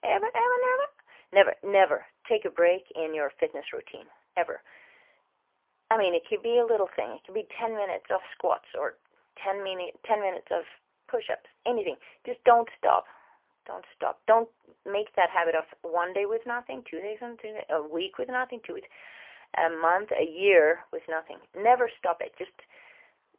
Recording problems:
phone-call audio; poor line; nothing above 3 kHz

